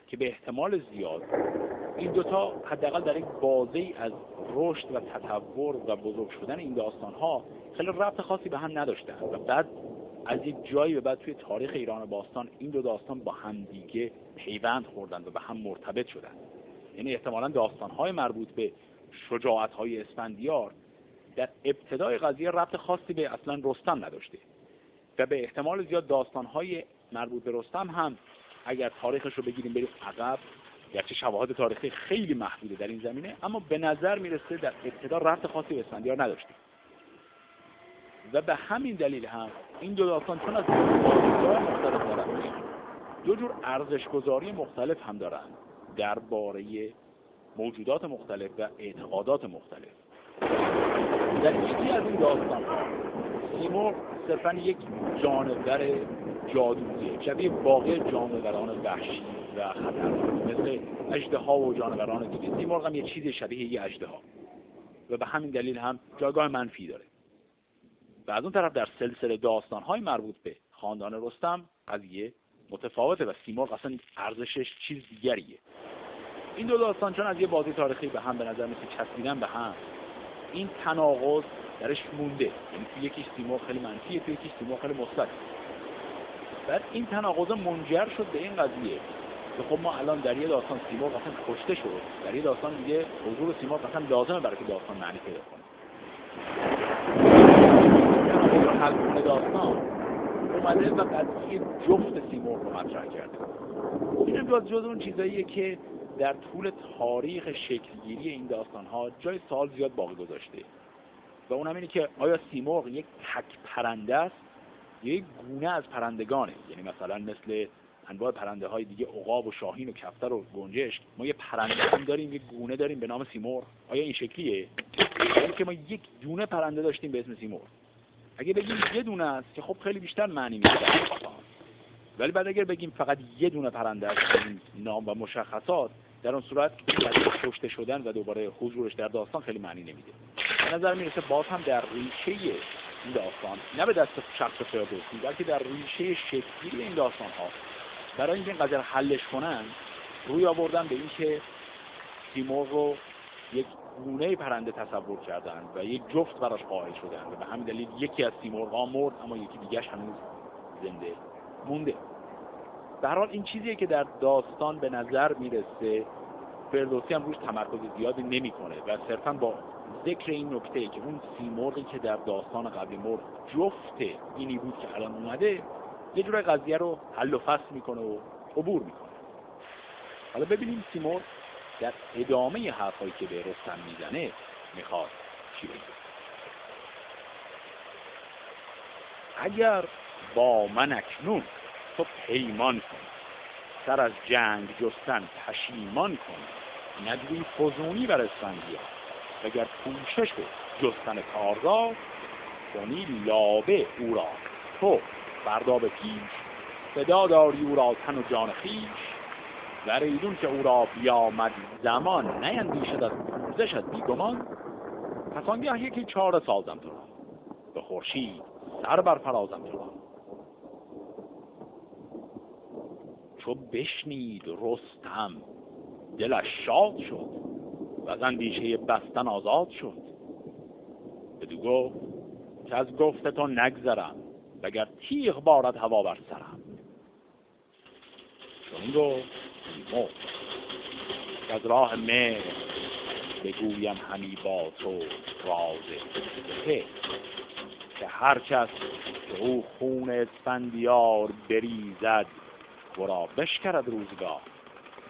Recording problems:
phone-call audio; nothing above 3.5 kHz
rain or running water; loud; throughout; 1 dB below the speech
crackling; faint; from 1:13 to 1:15 and at 1:24; 25 dB below the speech

